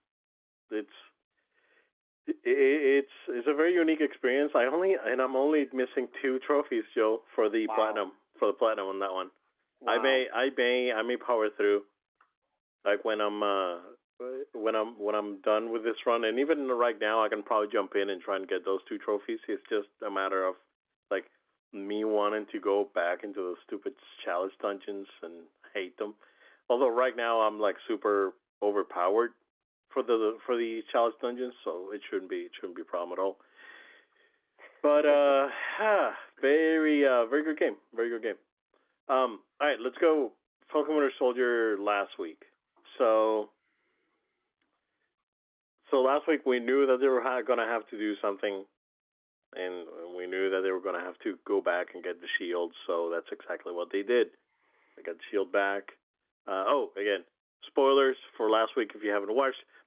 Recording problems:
phone-call audio; nothing above 3.5 kHz

